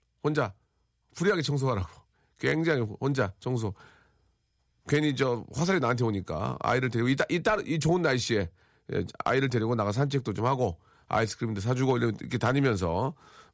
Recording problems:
high frequencies cut off; noticeable; nothing above 8 kHz

